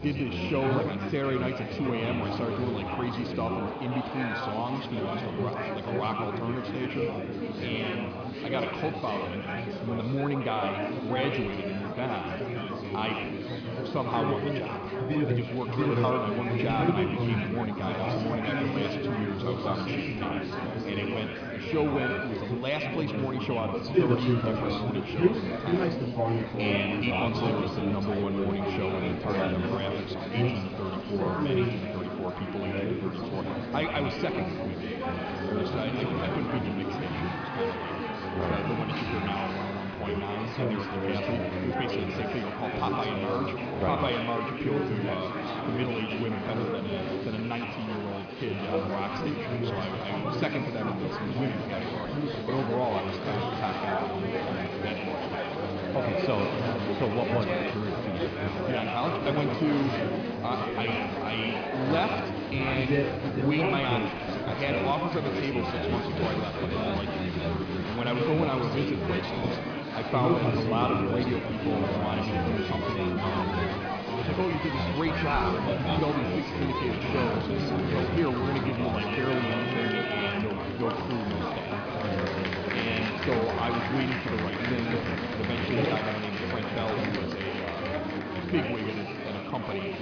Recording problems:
echo of what is said; strong; throughout; 100 ms later, 7 dB below the speech
high frequencies cut off; noticeable; nothing above 5.5 kHz
murmuring crowd; very loud; throughout; 2 dB above the speech

